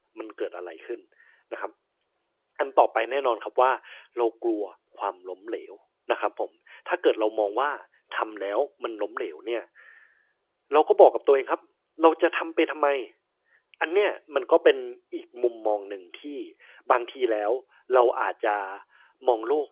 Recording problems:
phone-call audio

